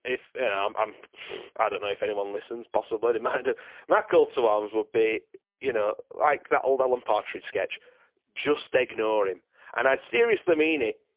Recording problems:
phone-call audio; poor line
muffled; very; fading above 3 kHz

